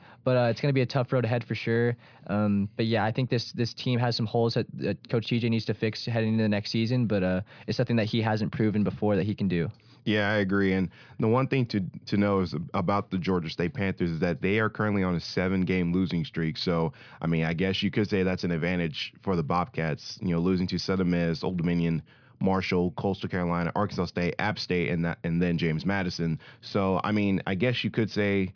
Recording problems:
high frequencies cut off; noticeable; nothing above 5.5 kHz

